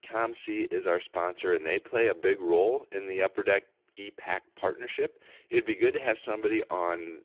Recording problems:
phone-call audio; poor line

